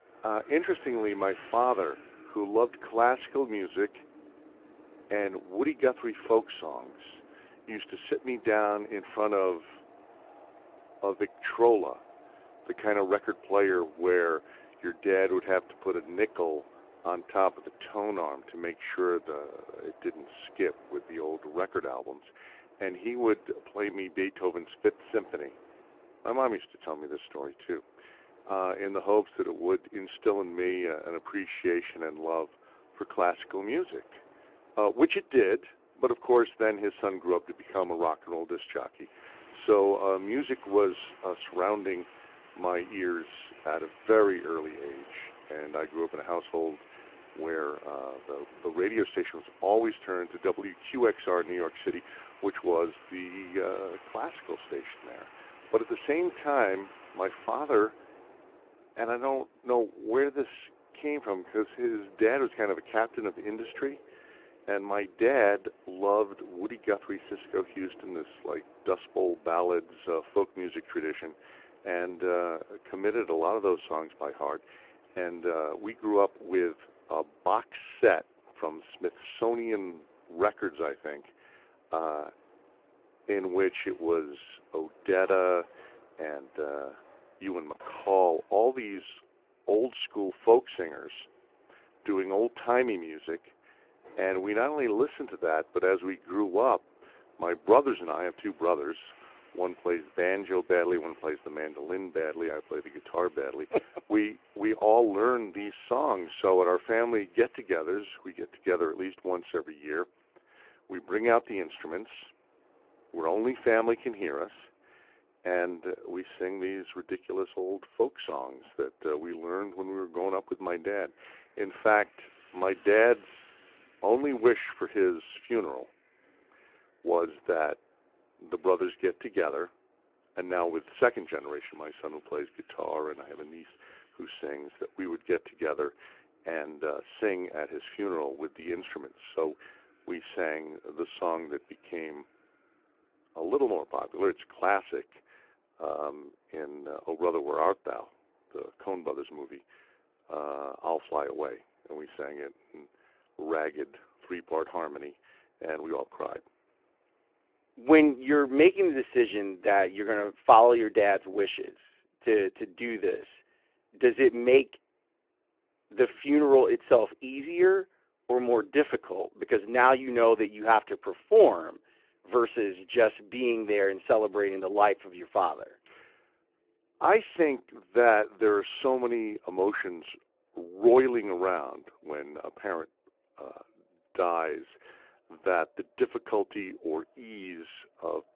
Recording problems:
phone-call audio
wind in the background; faint; throughout; 25 dB below the speech

